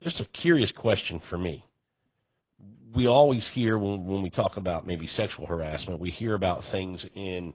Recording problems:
high frequencies cut off; severe; nothing above 4 kHz
garbled, watery; slightly

